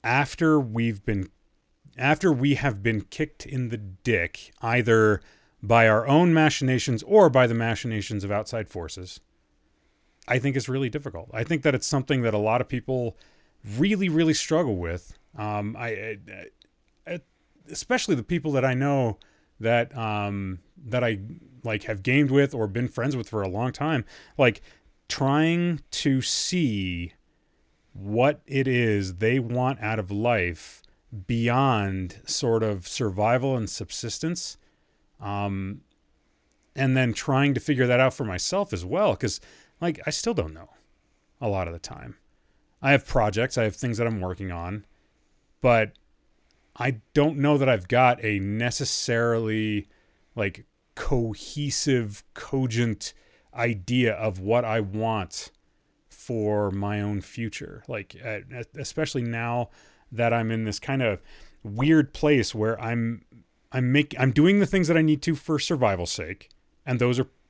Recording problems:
high frequencies cut off; noticeable; nothing above 8 kHz

